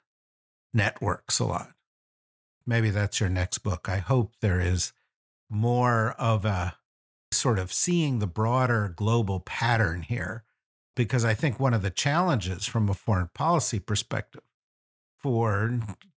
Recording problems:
high frequencies cut off; noticeable; nothing above 8 kHz

